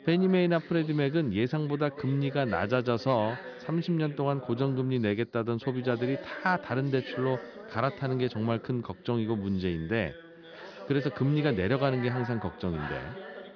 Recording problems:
high frequencies cut off; noticeable; nothing above 5.5 kHz
background chatter; noticeable; throughout; 2 voices, 15 dB below the speech

